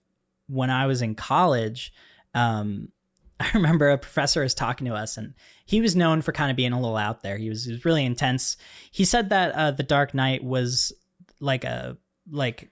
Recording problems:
high frequencies cut off; noticeable; nothing above 8 kHz

